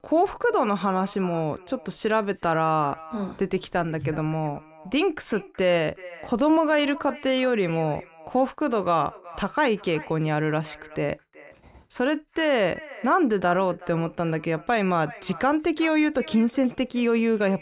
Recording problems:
high frequencies cut off; severe; nothing above 4 kHz
echo of what is said; faint; throughout; 370 ms later, 20 dB below the speech

